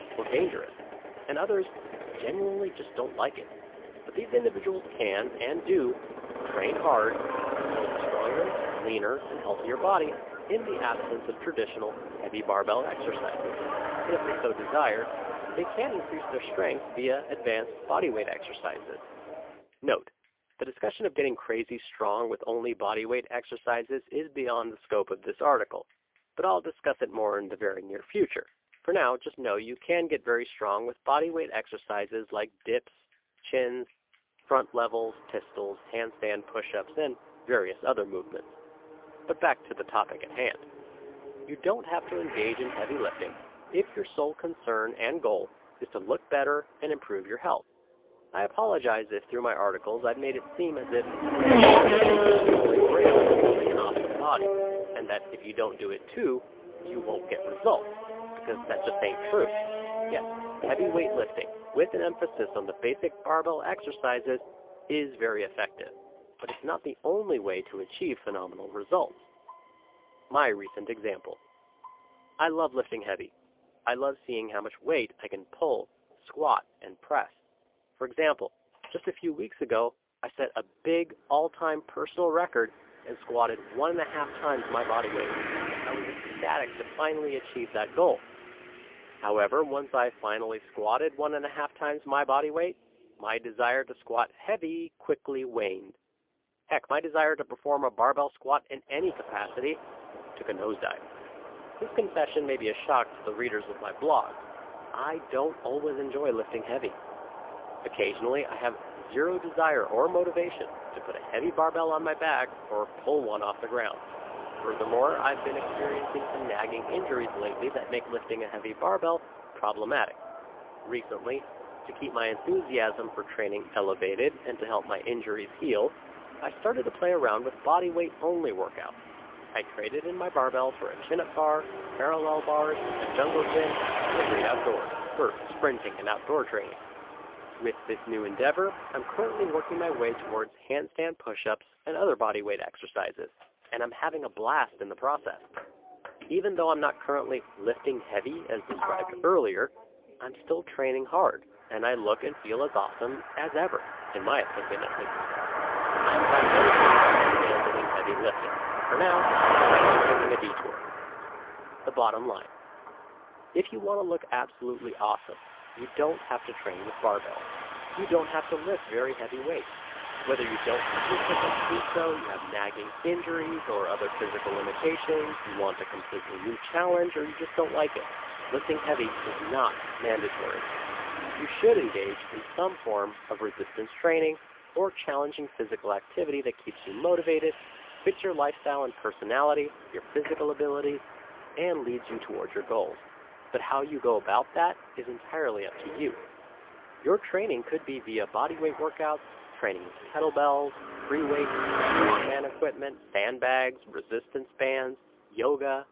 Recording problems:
phone-call audio; poor line; nothing above 3.5 kHz
traffic noise; loud; throughout; as loud as the speech

